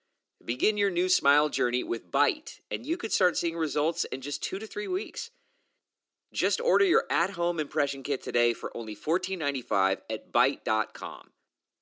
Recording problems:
thin; somewhat; fading below 300 Hz
high frequencies cut off; noticeable; nothing above 8 kHz

